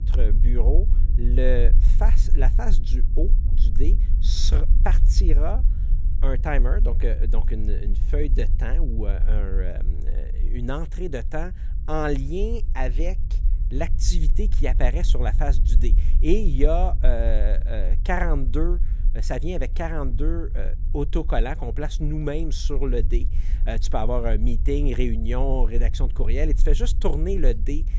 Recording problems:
high frequencies cut off; noticeable; nothing above 8 kHz
low rumble; noticeable; throughout; 15 dB below the speech

